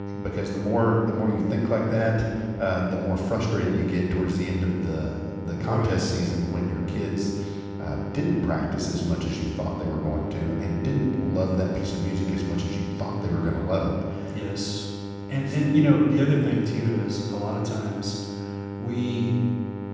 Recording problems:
room echo; strong; dies away in 1.5 s
off-mic speech; far
high frequencies cut off; noticeable; nothing above 8 kHz
electrical hum; loud; throughout; 50 Hz, 9 dB below the speech

